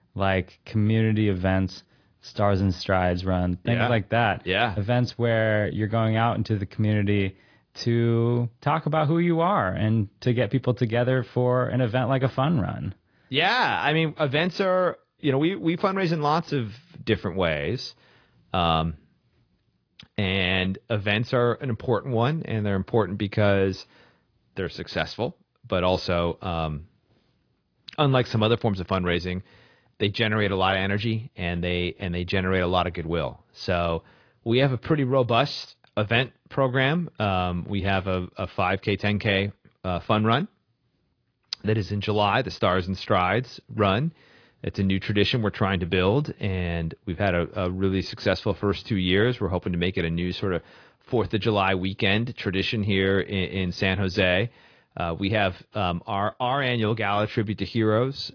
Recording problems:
high frequencies cut off; noticeable; nothing above 5 kHz
garbled, watery; slightly

